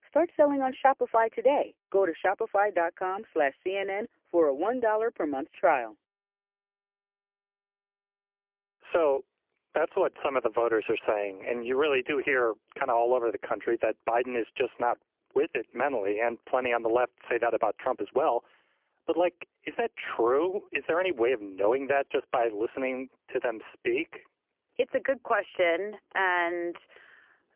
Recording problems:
phone-call audio; poor line; nothing above 3 kHz

